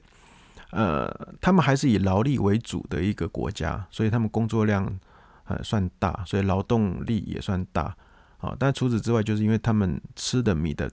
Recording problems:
high frequencies cut off; noticeable; nothing above 8 kHz

